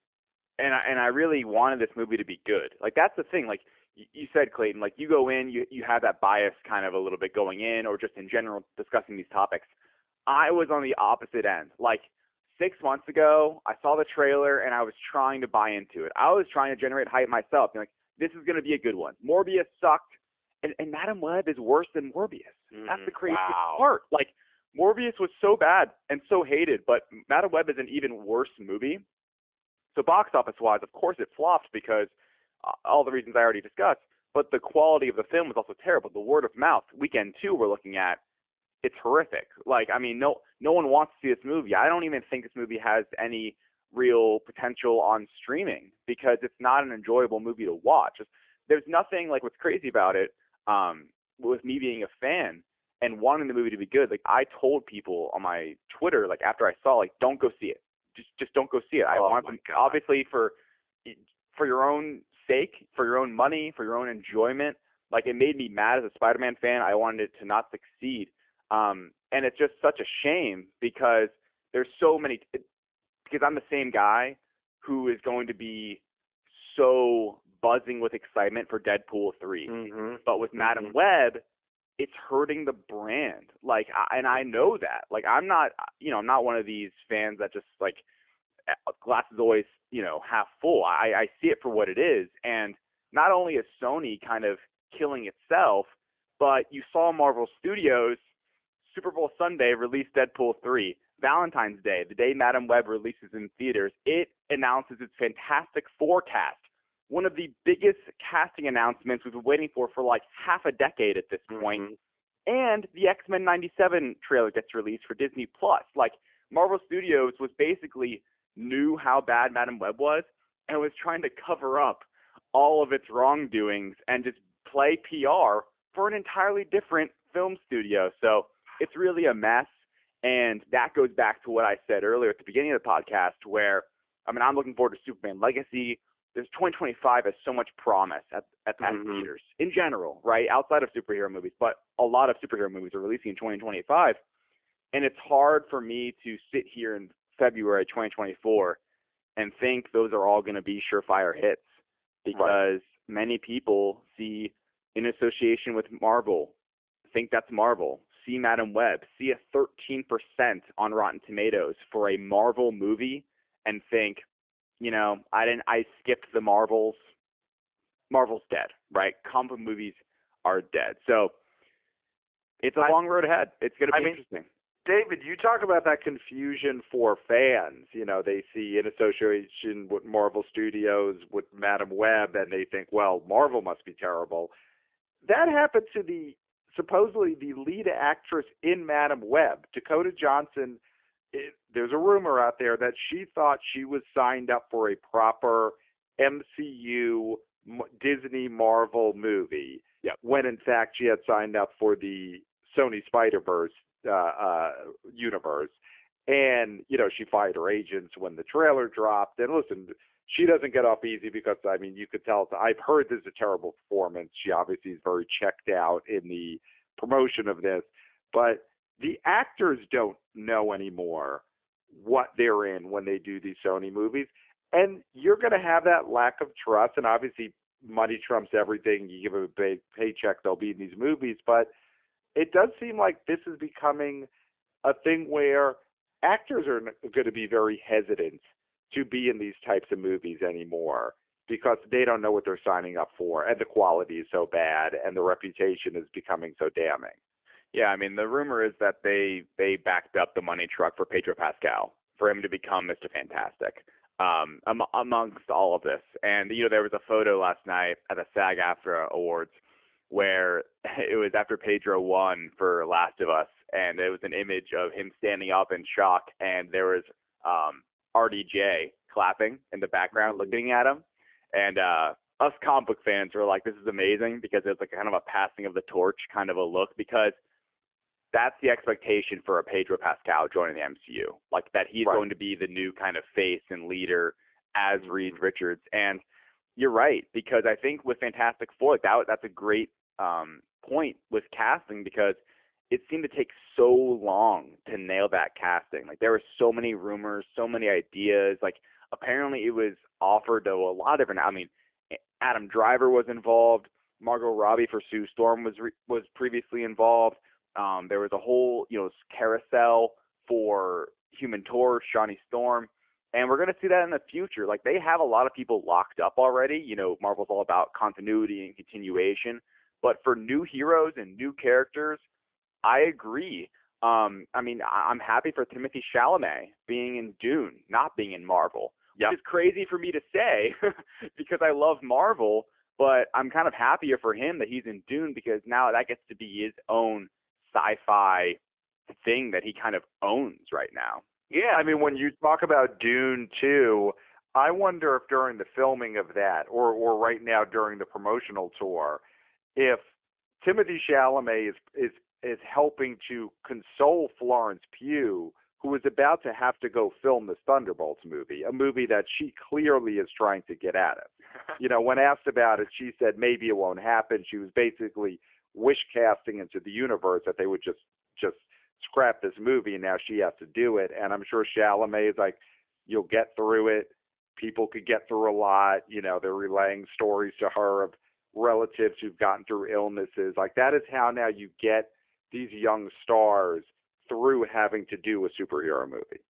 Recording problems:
phone-call audio; nothing above 3 kHz

